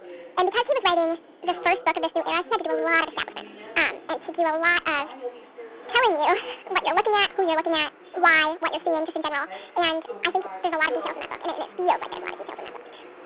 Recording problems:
wrong speed and pitch; too fast and too high; 1.7 times normal speed
phone-call audio
voice in the background; noticeable; throughout; 15 dB below the speech
traffic noise; faint; throughout; 25 dB below the speech

